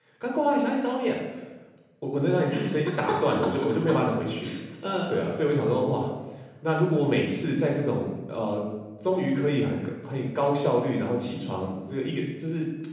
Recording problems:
off-mic speech; far
high frequencies cut off; severe; nothing above 4 kHz
room echo; noticeable; dies away in 1 s

